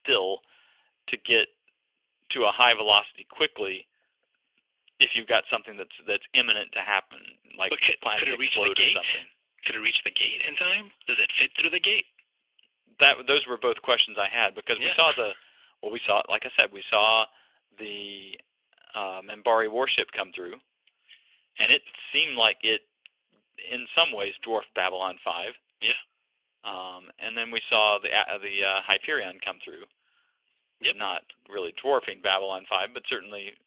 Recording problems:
thin; very; fading below 400 Hz
phone-call audio; nothing above 3.5 kHz

